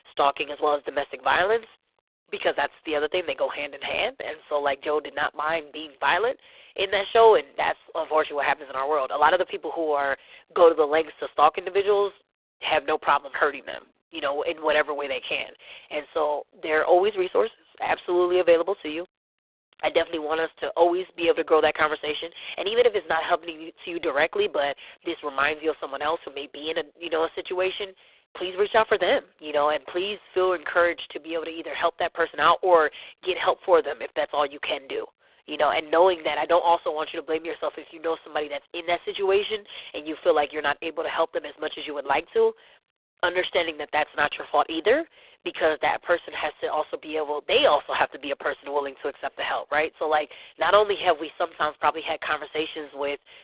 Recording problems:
phone-call audio; poor line

